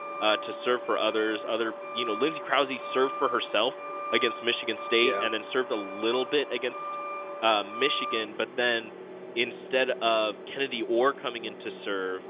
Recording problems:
phone-call audio; nothing above 3.5 kHz
traffic noise; loud; throughout; 9 dB below the speech

